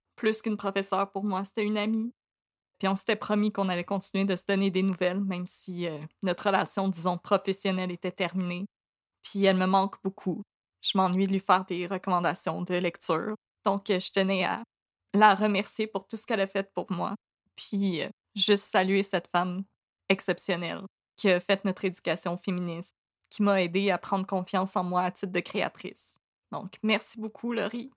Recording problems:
high frequencies cut off; severe; nothing above 4 kHz

